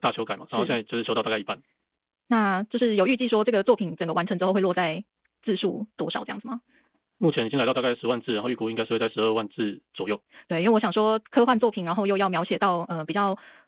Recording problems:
wrong speed, natural pitch; too fast; 1.6 times normal speed
phone-call audio

